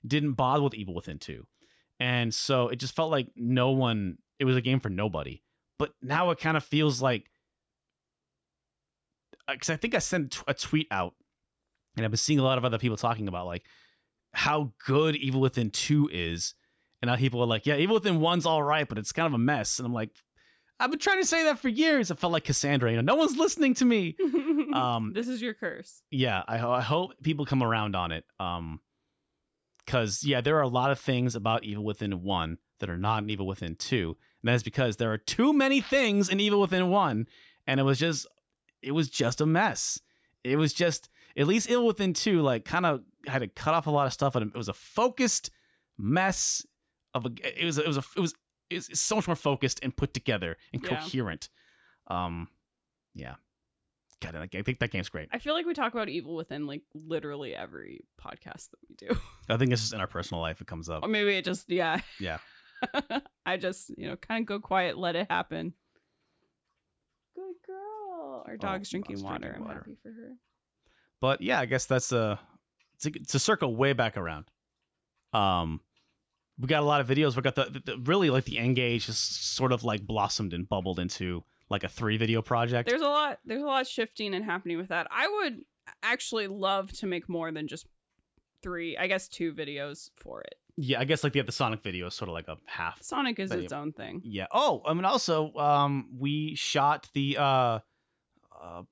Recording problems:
high frequencies cut off; noticeable; nothing above 8 kHz

